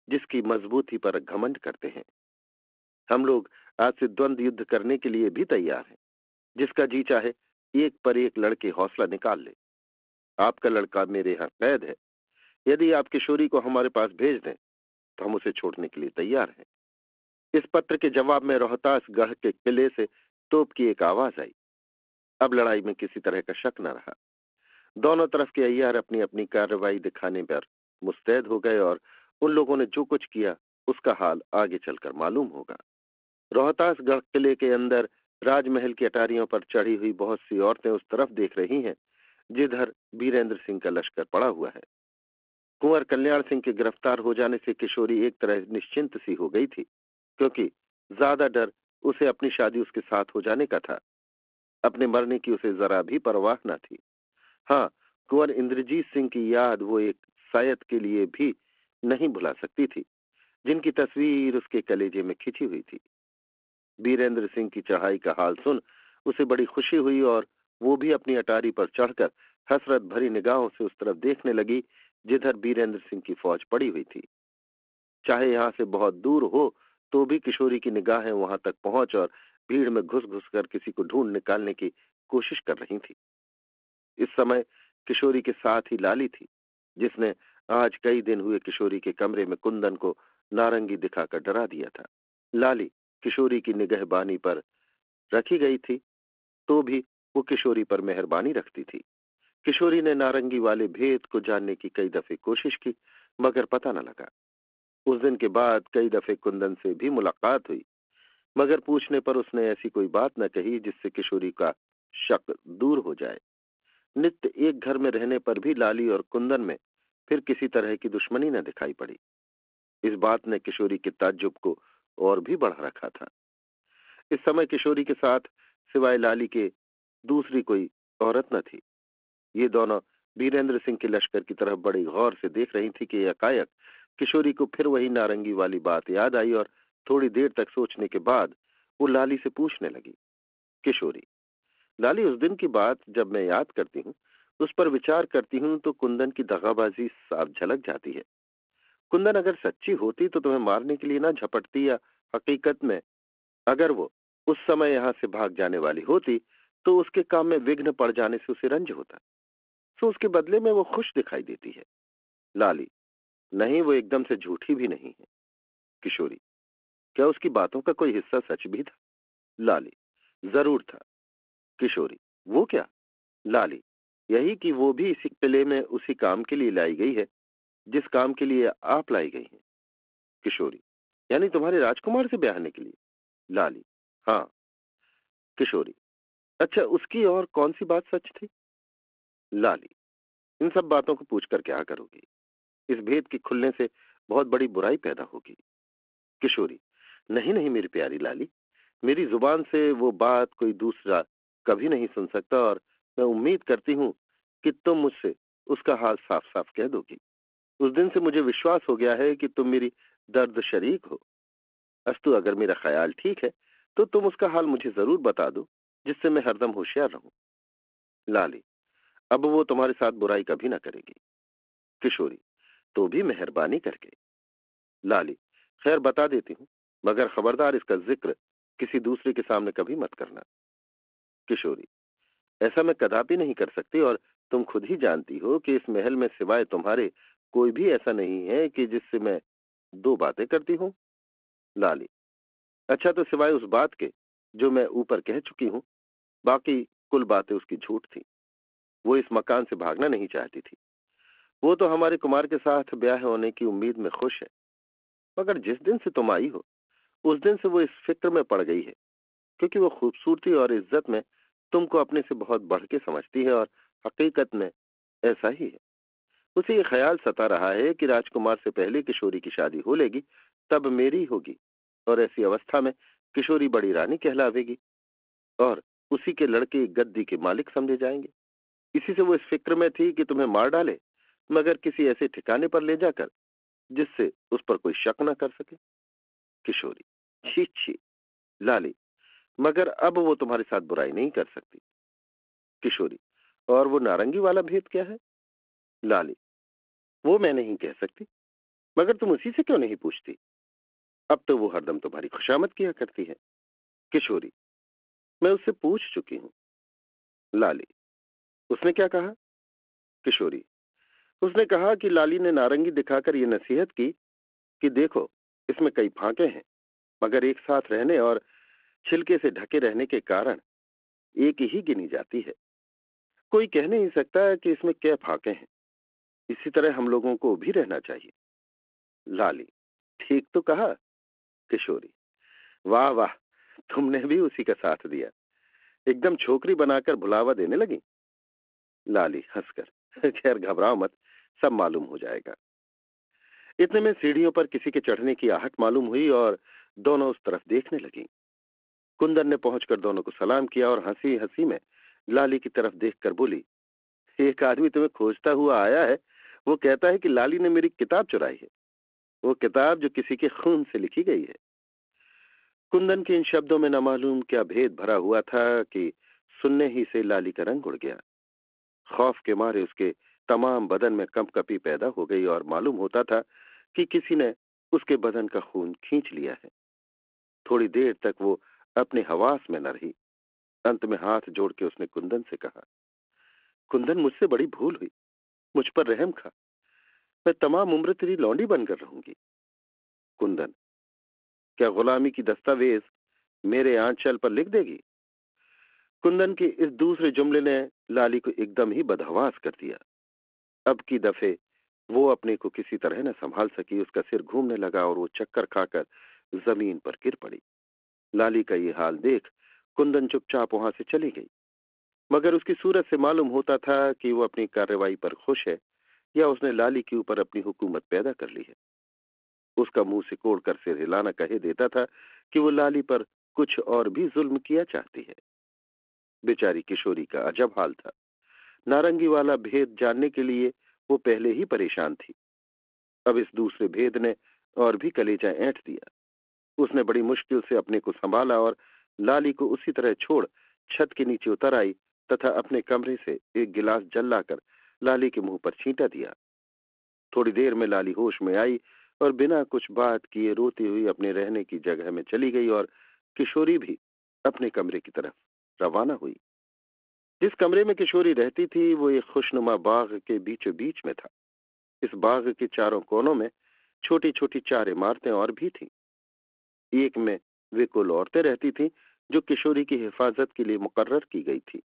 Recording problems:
phone-call audio

